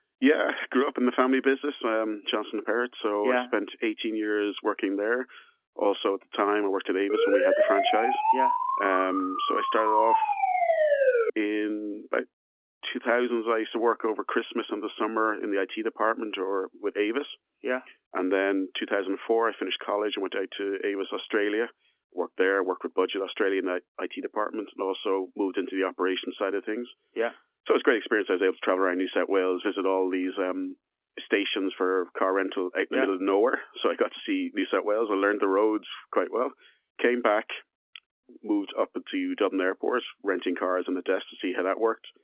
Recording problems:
phone-call audio; nothing above 3.5 kHz
siren; loud; from 7 to 11 s; peak 5 dB above the speech

